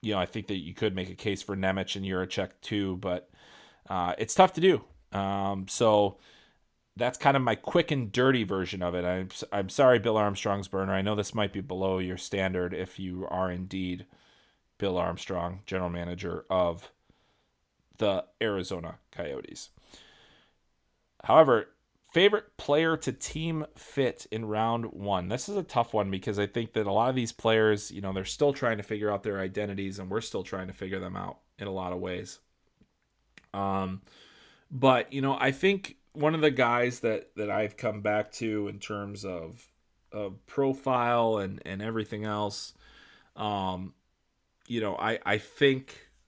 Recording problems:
high frequencies cut off; noticeable; nothing above 8 kHz

